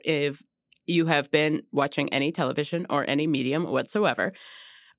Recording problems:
high frequencies cut off; severe; nothing above 4 kHz

